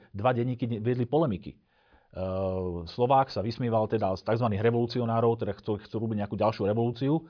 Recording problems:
high frequencies cut off; noticeable; nothing above 5.5 kHz

